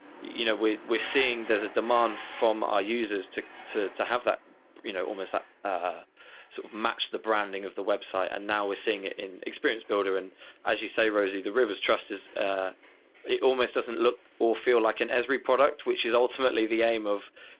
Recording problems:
phone-call audio; nothing above 3.5 kHz
traffic noise; noticeable; throughout; 20 dB below the speech

